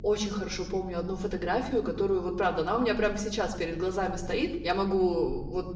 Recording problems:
off-mic speech; far
high frequencies cut off; noticeable; nothing above 8 kHz
room echo; slight; dies away in 0.7 s
electrical hum; faint; throughout; 50 Hz, 25 dB below the speech

